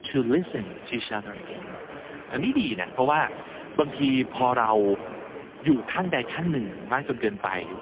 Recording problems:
phone-call audio; poor line
murmuring crowd; noticeable; throughout; 15 dB below the speech

